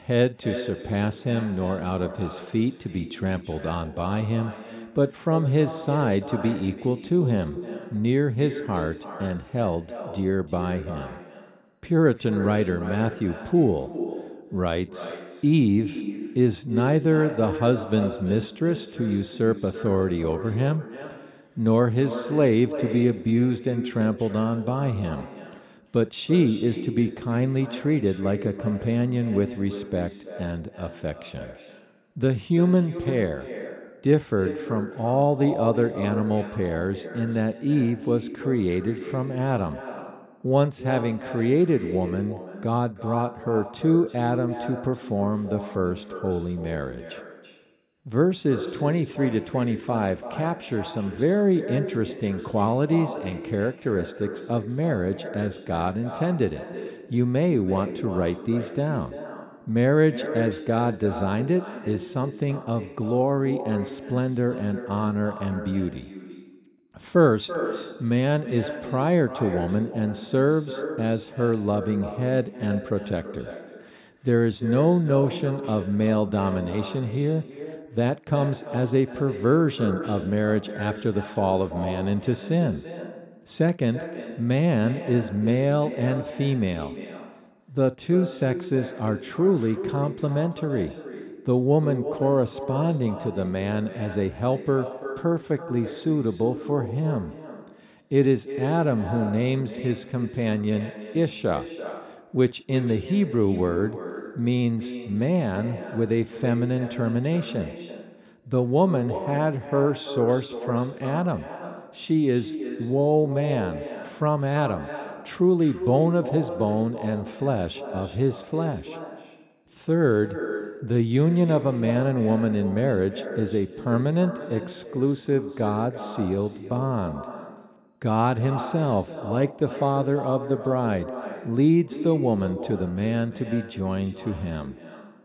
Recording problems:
echo of what is said; strong; throughout; 330 ms later, 10 dB below the speech
high frequencies cut off; severe; nothing above 4 kHz

